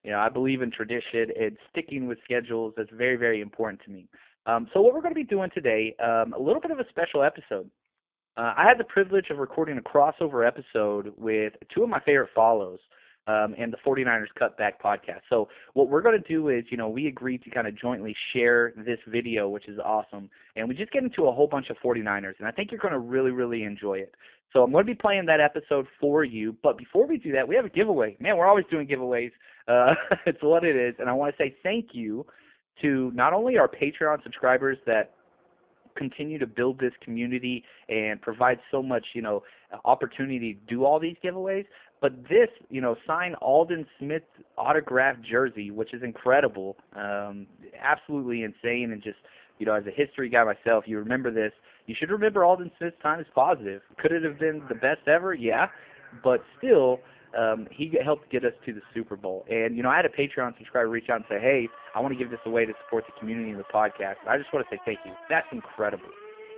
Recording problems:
phone-call audio; poor line
traffic noise; faint; from 33 s on; 25 dB below the speech

